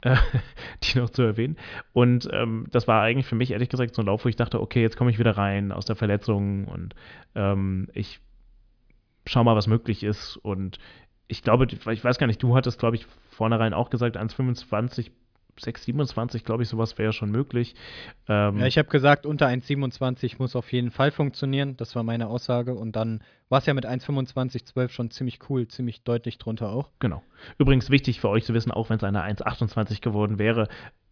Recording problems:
high frequencies cut off; noticeable; nothing above 5.5 kHz

